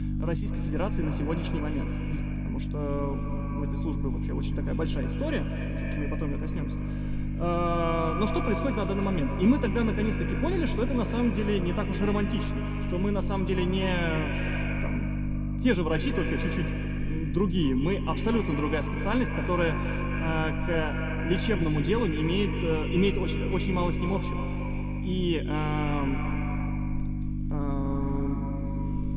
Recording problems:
echo of what is said; strong; throughout; 230 ms later, 8 dB below the speech
high frequencies cut off; severe; nothing above 4 kHz
electrical hum; loud; throughout; 50 Hz, 9 dB below the speech

